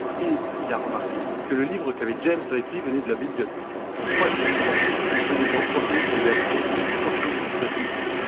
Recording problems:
phone-call audio
wind in the background; very loud; throughout; 3 dB above the speech

